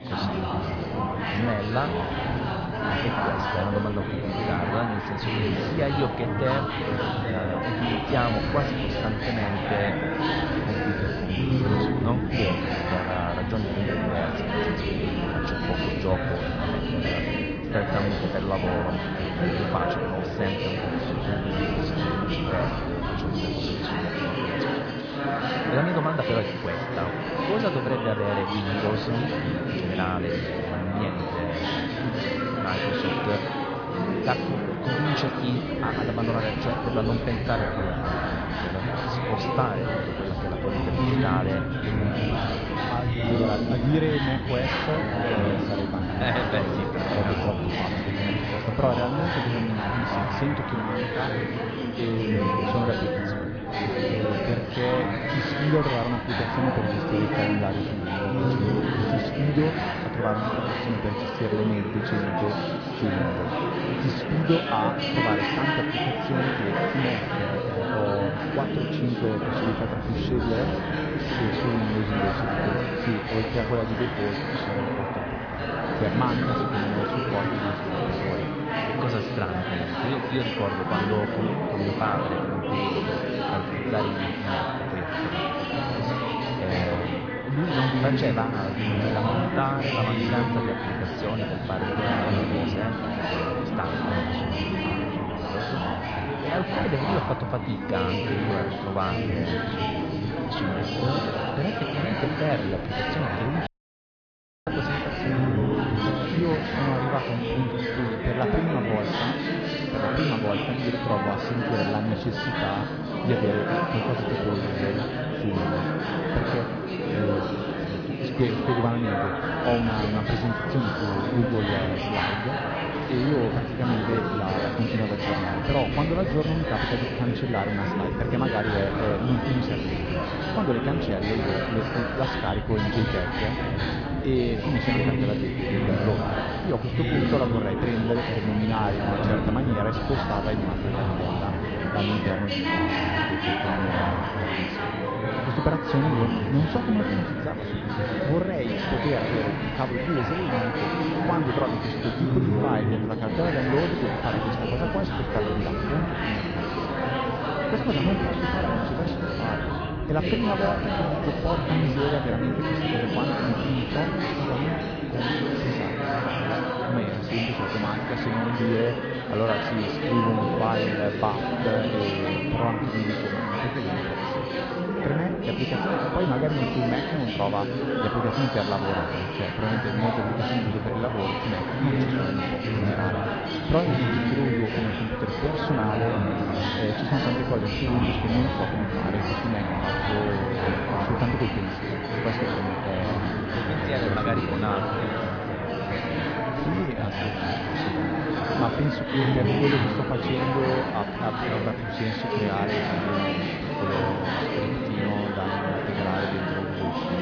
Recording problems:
high frequencies cut off; noticeable; nothing above 5.5 kHz
garbled, watery; slightly
chatter from many people; very loud; throughout; 2 dB above the speech
audio cutting out; at 1:44 for 1 s

